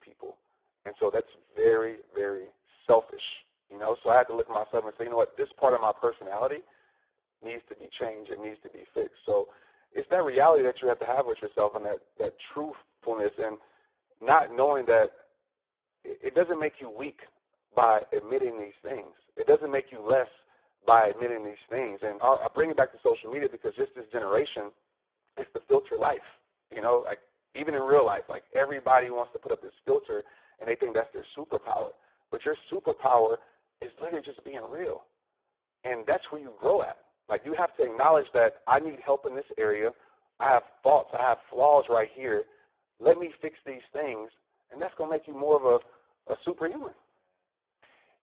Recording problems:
phone-call audio; poor line

